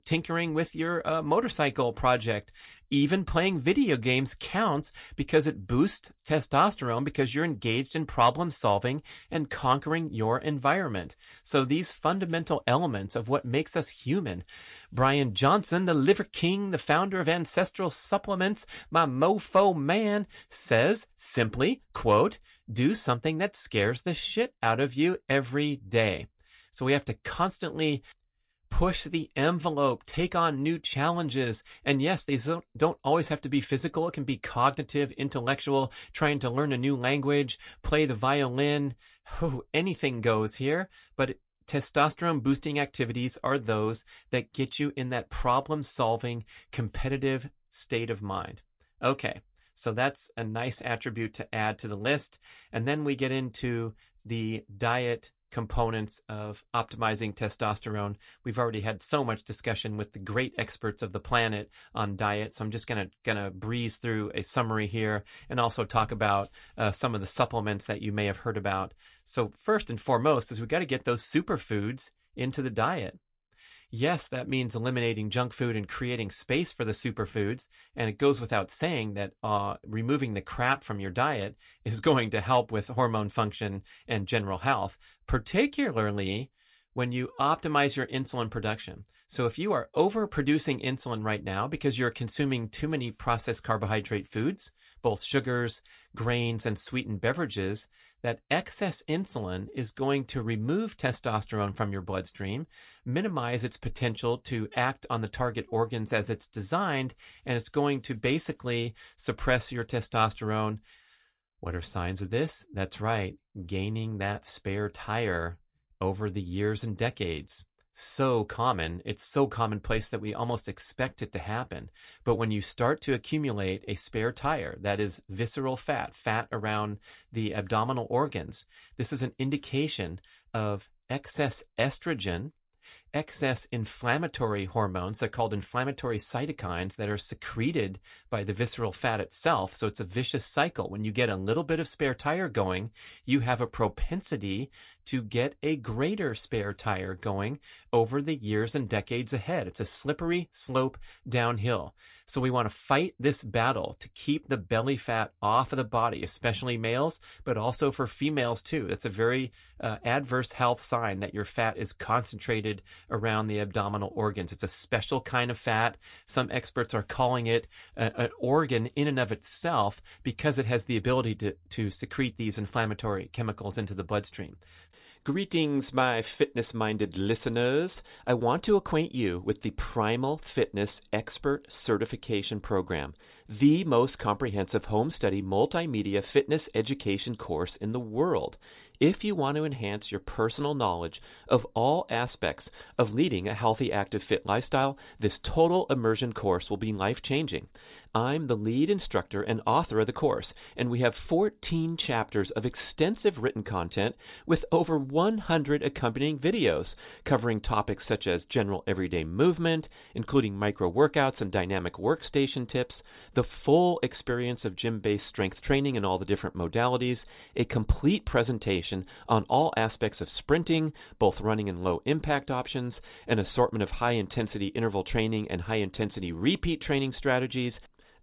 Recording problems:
high frequencies cut off; severe; nothing above 4 kHz

